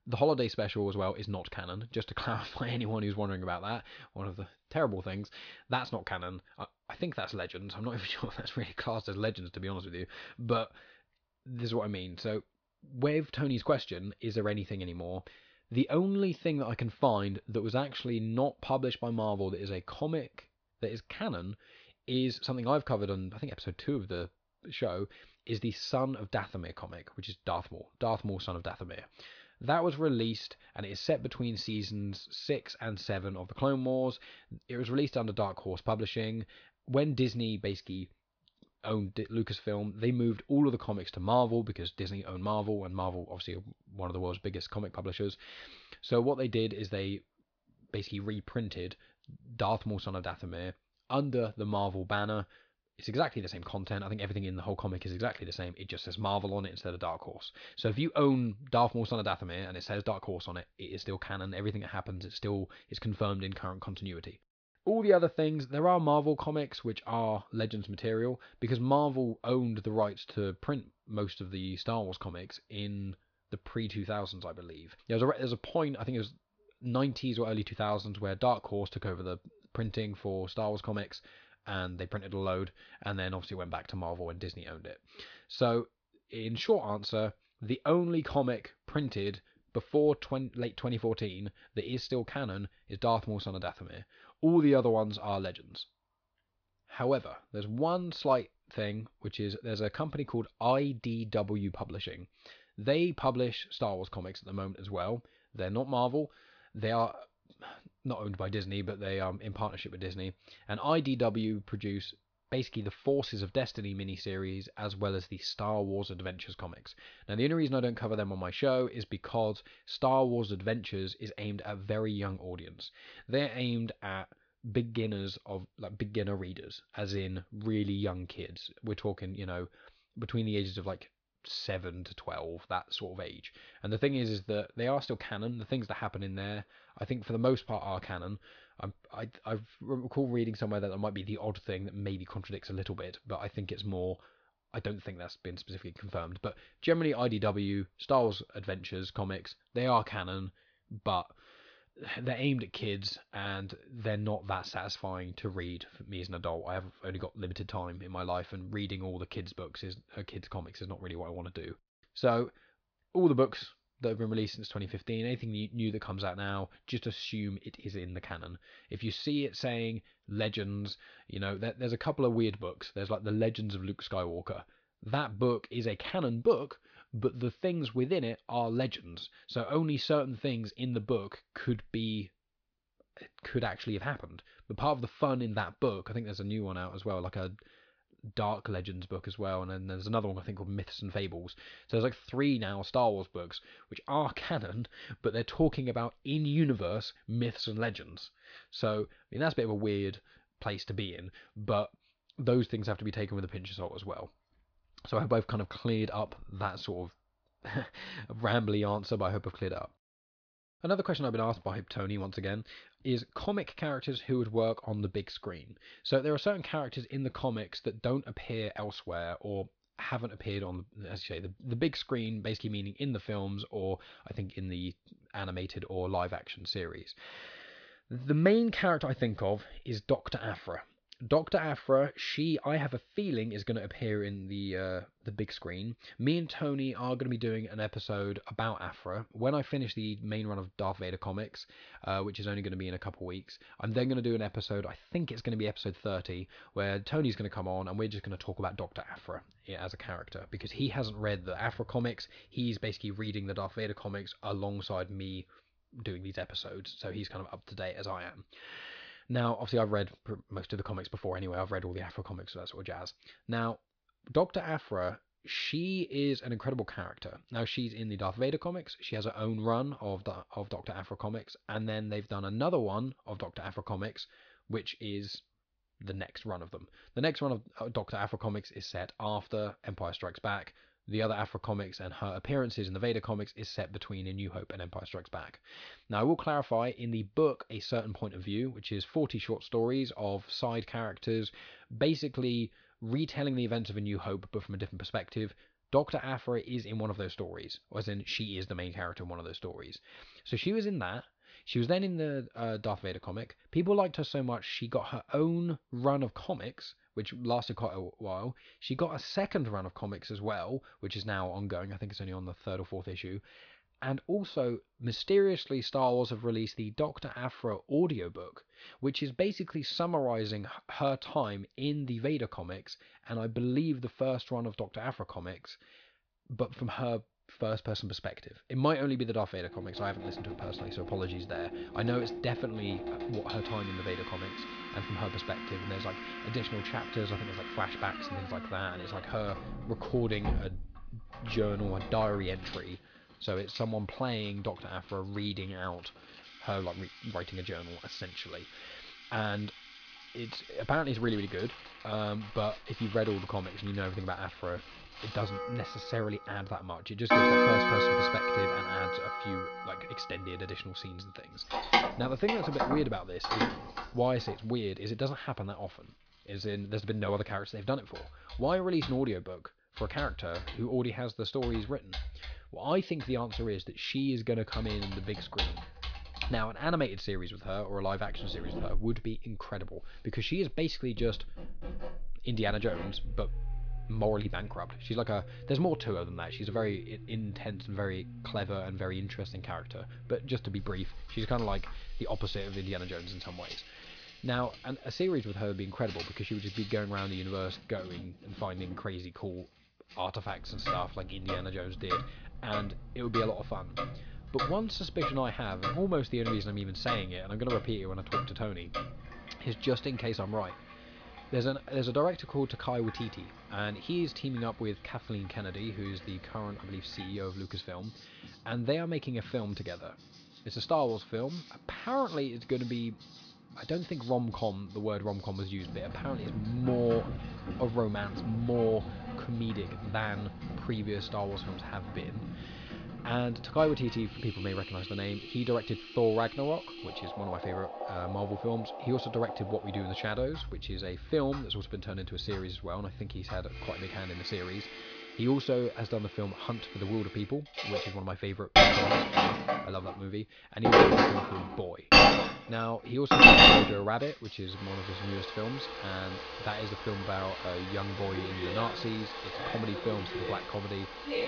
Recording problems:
high frequencies cut off; noticeable; nothing above 5.5 kHz
household noises; very loud; from 5:30 on; 5 dB above the speech

